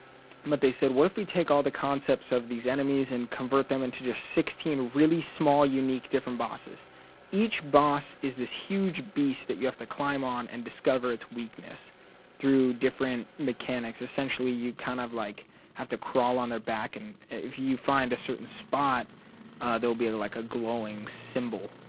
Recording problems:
phone-call audio; poor line; nothing above 4 kHz
traffic noise; faint; throughout; 25 dB below the speech

